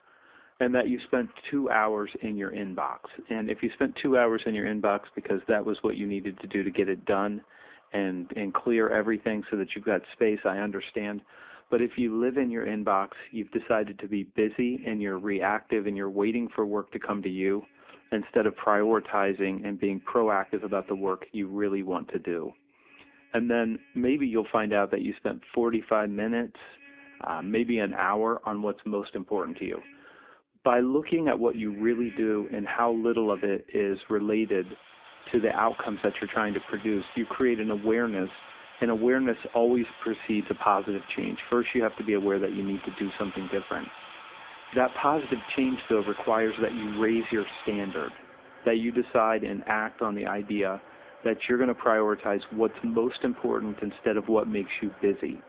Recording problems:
phone-call audio; poor line; nothing above 3.5 kHz
traffic noise; noticeable; throughout; 20 dB below the speech

